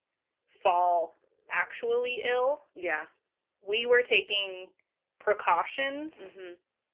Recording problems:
phone-call audio; poor line; nothing above 3 kHz

